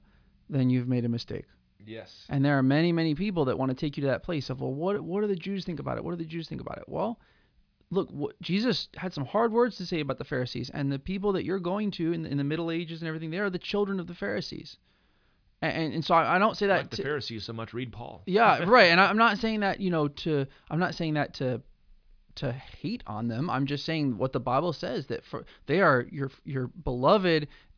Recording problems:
high frequencies cut off; noticeable; nothing above 5.5 kHz

